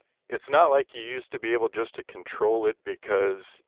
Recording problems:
phone-call audio; poor line; nothing above 3.5 kHz

